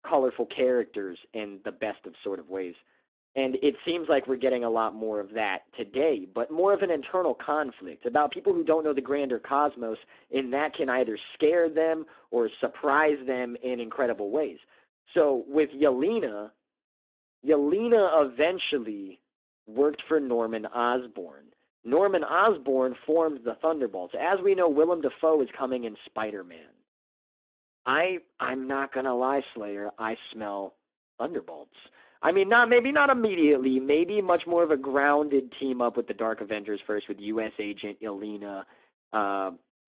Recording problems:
phone-call audio; nothing above 3.5 kHz

